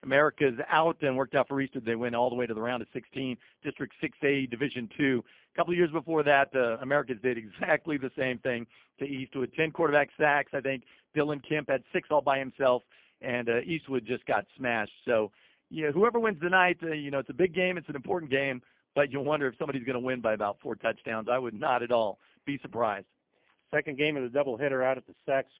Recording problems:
phone-call audio; poor line; nothing above 3 kHz

